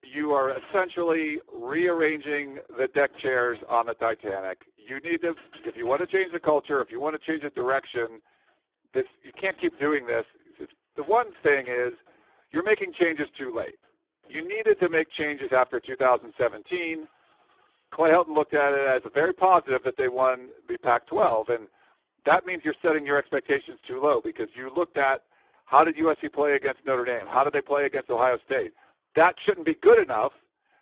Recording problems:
phone-call audio; poor line
traffic noise; faint; throughout; 30 dB below the speech

